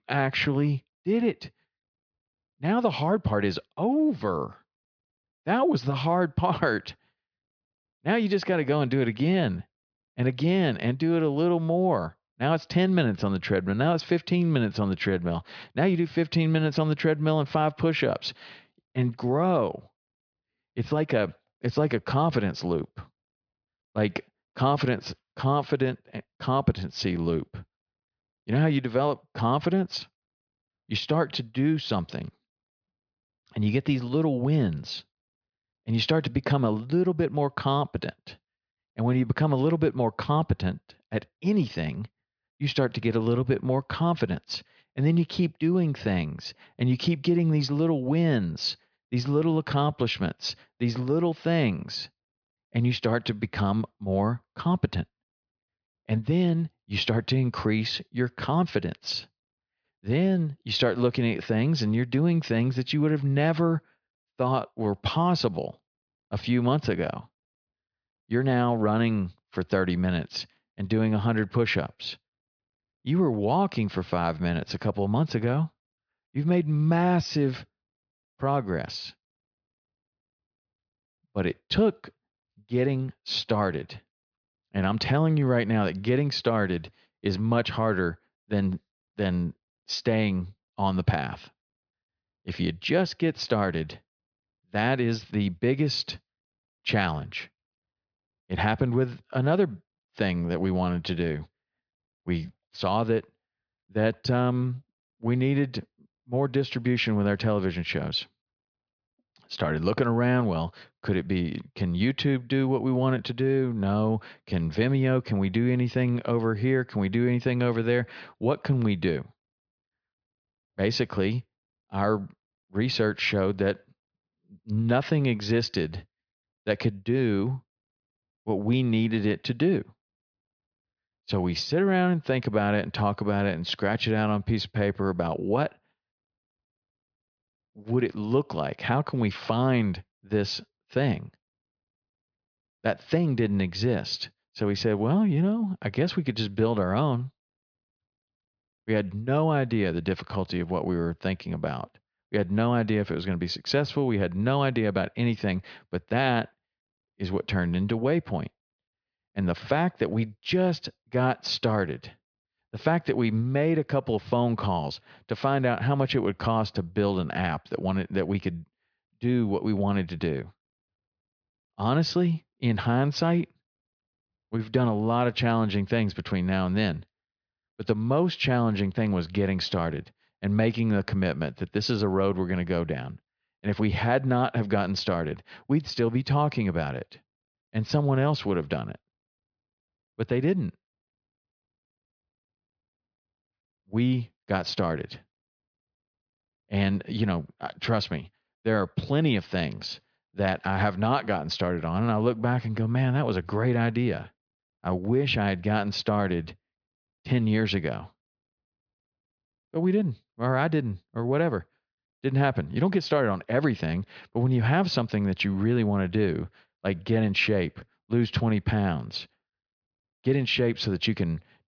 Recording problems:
high frequencies cut off; noticeable; nothing above 5.5 kHz

